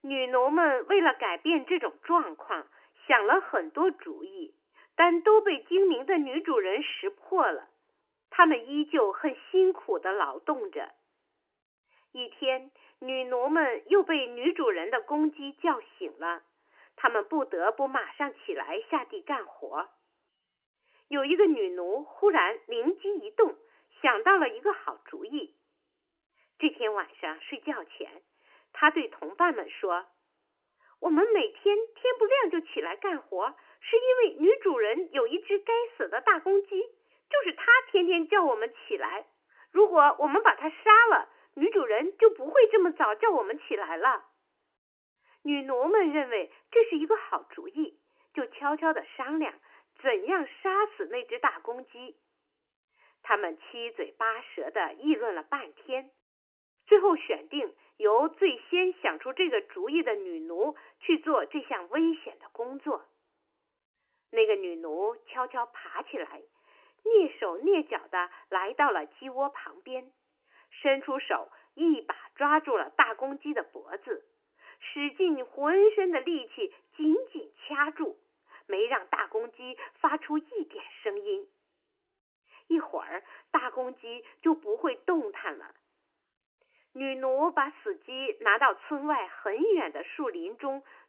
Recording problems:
phone-call audio; nothing above 3 kHz

